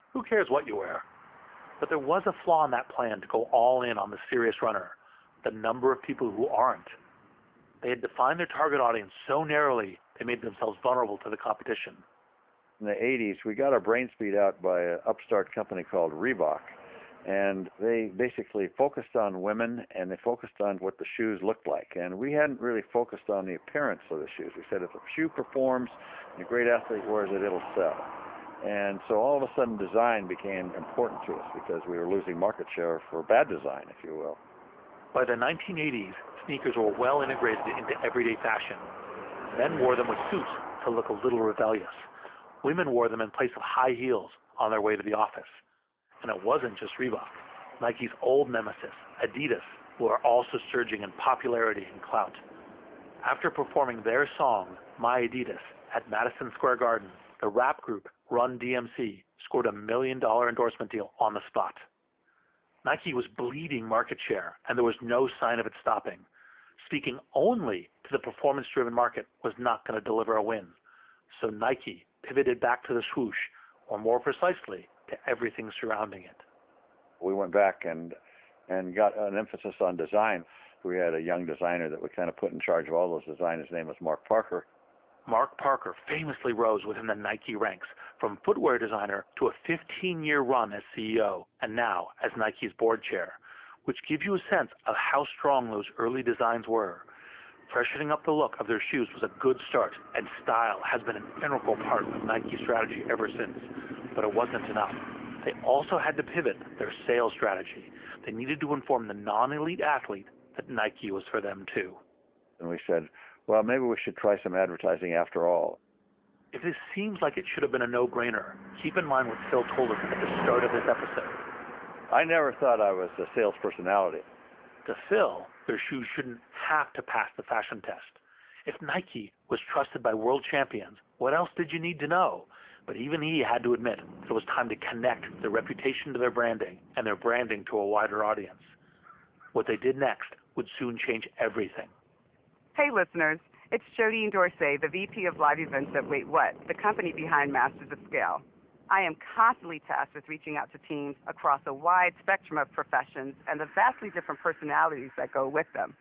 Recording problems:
phone-call audio
traffic noise; noticeable; throughout; 15 dB below the speech

